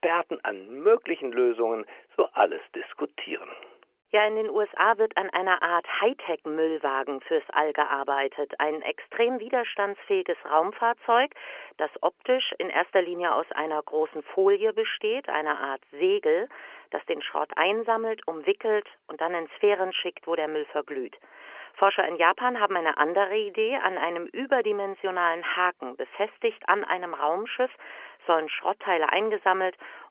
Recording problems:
phone-call audio; nothing above 3 kHz

